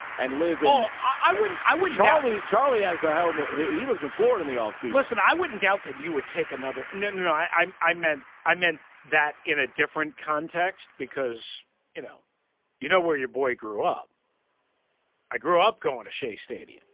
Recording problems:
phone-call audio; poor line; nothing above 3.5 kHz
traffic noise; noticeable; throughout; 10 dB below the speech

